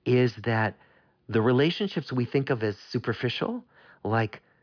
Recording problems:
high frequencies cut off; noticeable; nothing above 5.5 kHz

